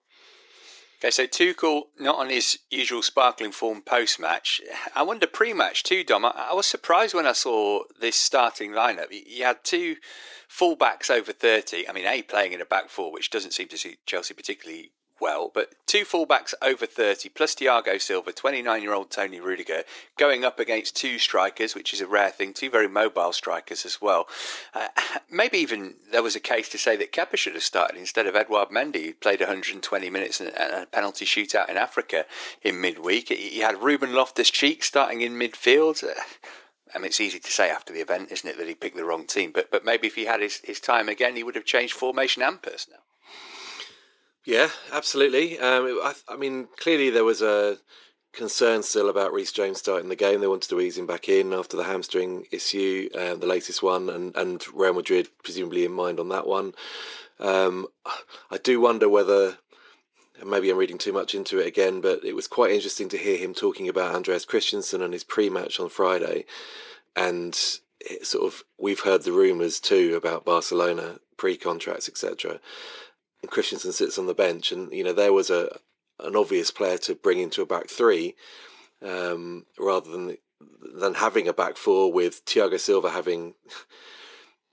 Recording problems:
thin; somewhat; fading below 350 Hz
high frequencies cut off; noticeable; nothing above 8 kHz

